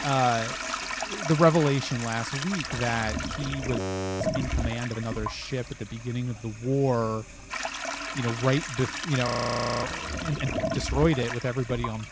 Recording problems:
high frequencies cut off; noticeable; nothing above 8 kHz
household noises; loud; throughout; 4 dB below the speech
audio freezing; at 4 s and at 9.5 s for 0.5 s

